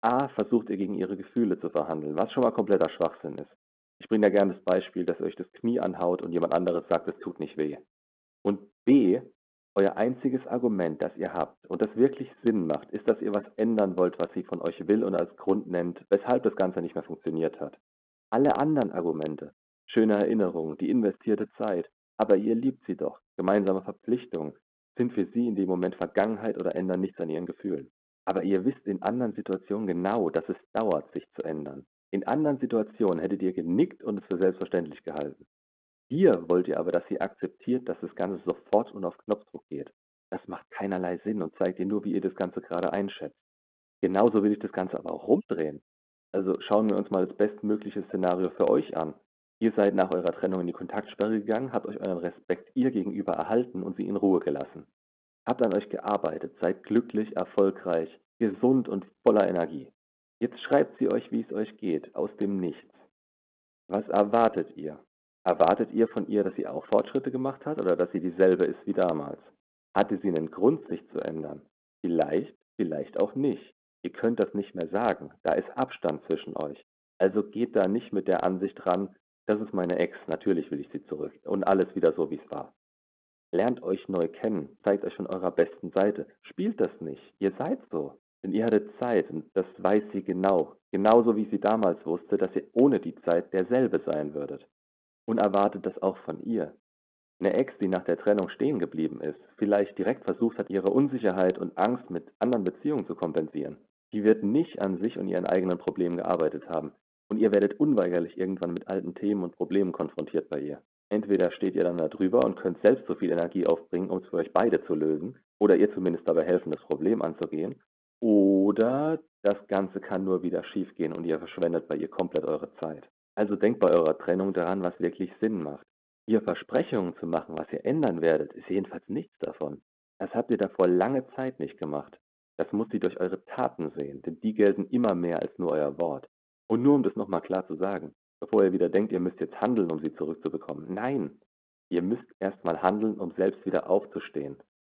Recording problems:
phone-call audio; nothing above 4 kHz
muffled; very slightly; fading above 1.5 kHz

